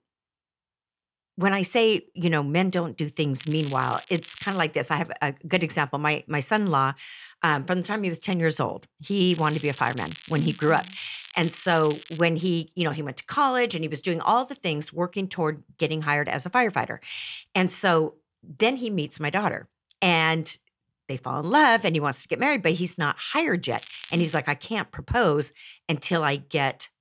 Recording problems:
high frequencies cut off; severe; nothing above 4 kHz
crackling; noticeable; from 3.5 to 4.5 s, from 9.5 to 12 s and at 24 s; 20 dB below the speech

